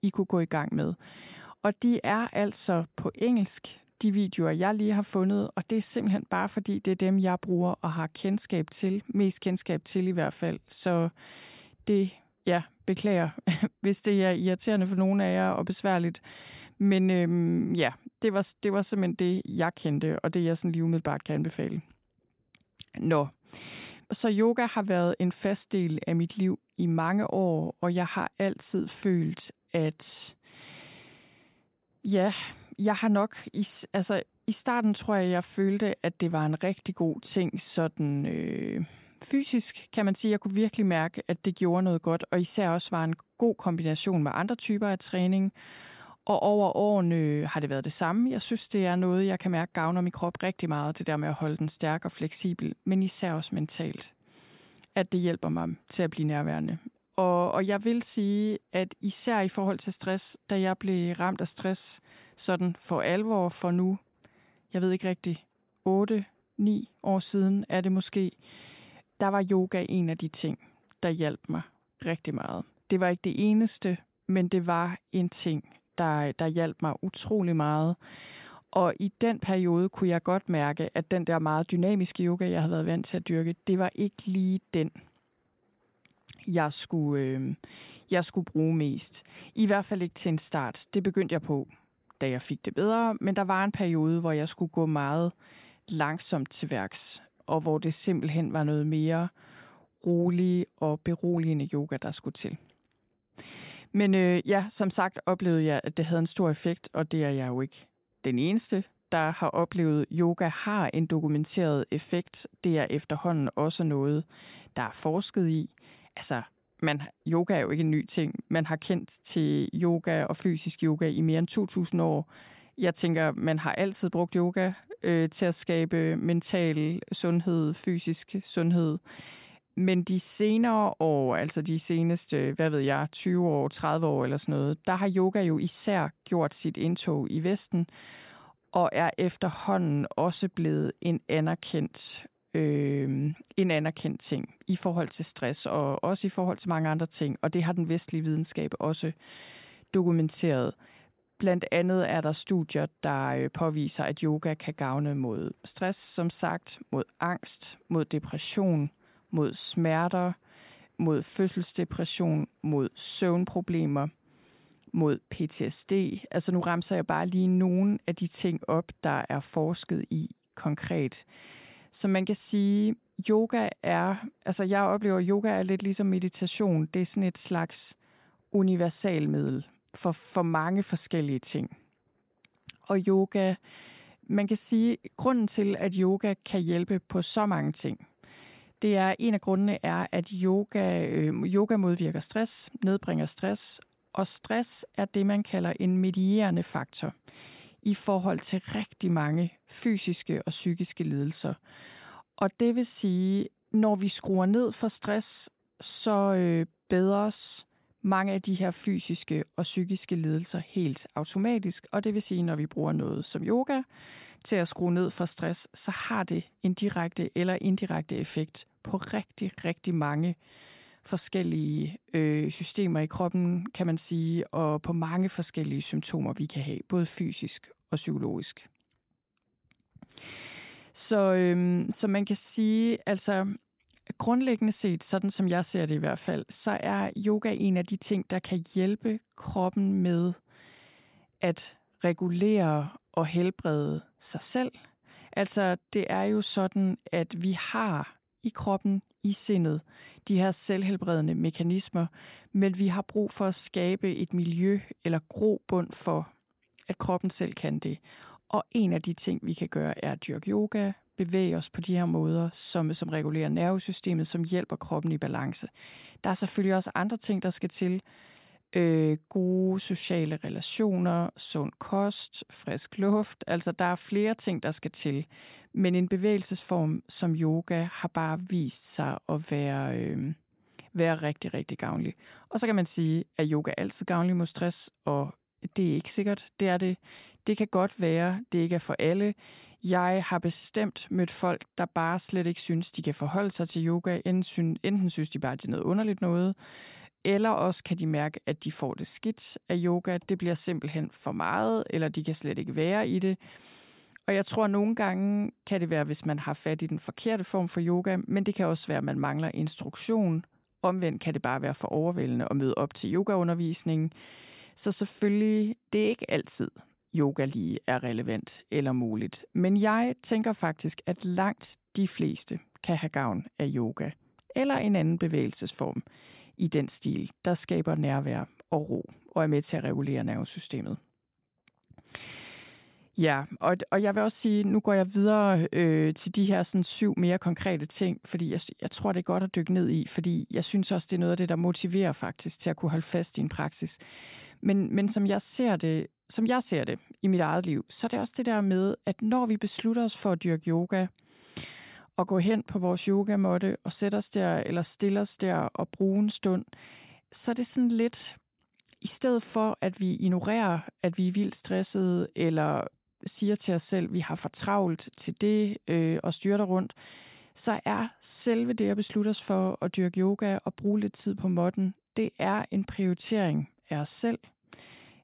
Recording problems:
high frequencies cut off; severe; nothing above 4 kHz

